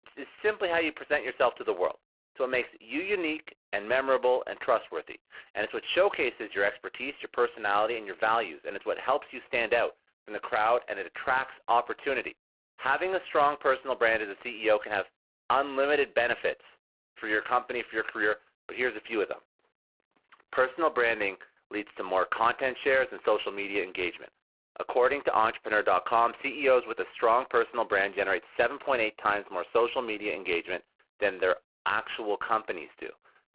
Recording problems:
phone-call audio; poor line; nothing above 4 kHz

